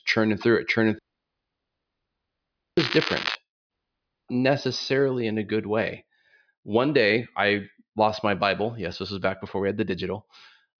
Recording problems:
high frequencies cut off; noticeable; nothing above 5.5 kHz
crackling; loud; at 3 s; 4 dB below the speech
audio cutting out; at 1 s for 2 s and at 3.5 s for 0.5 s

